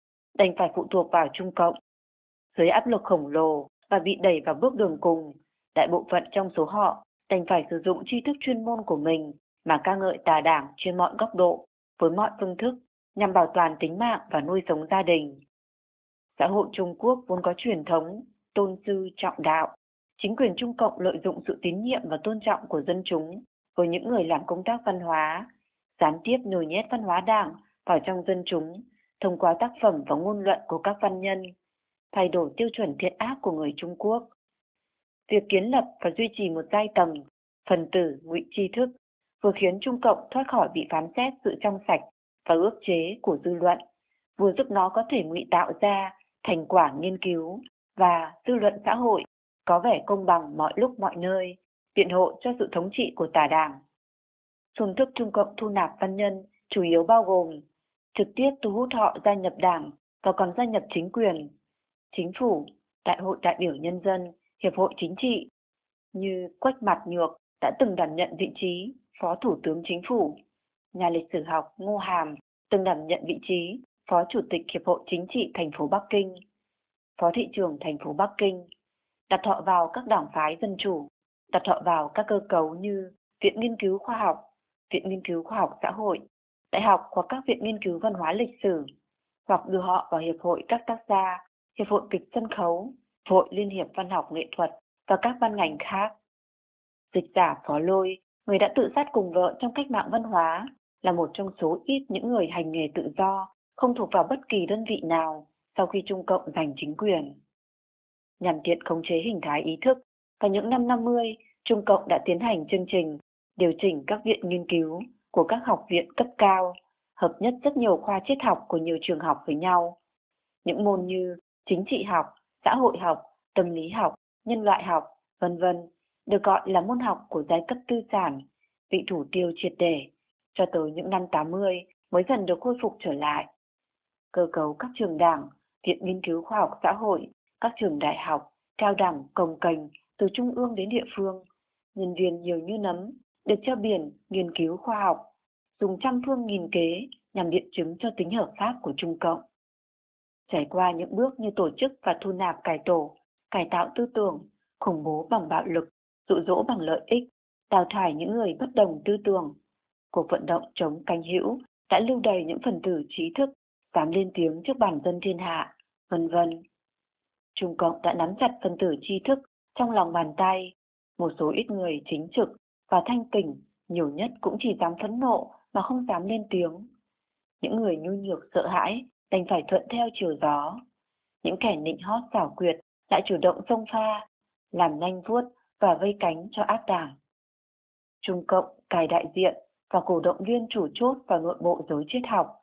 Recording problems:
phone-call audio; nothing above 3.5 kHz

